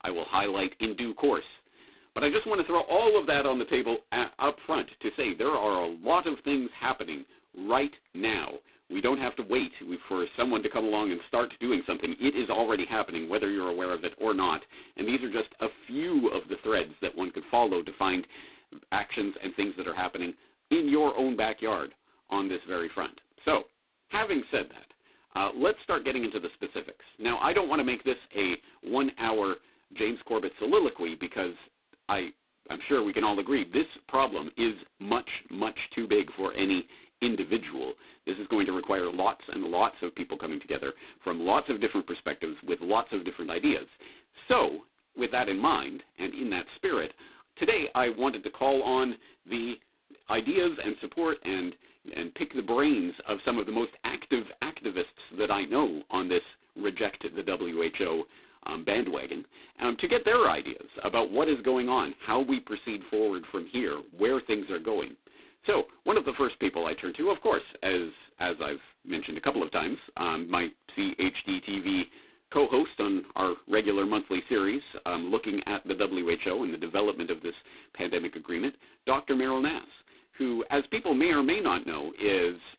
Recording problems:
phone-call audio; poor line; nothing above 4 kHz

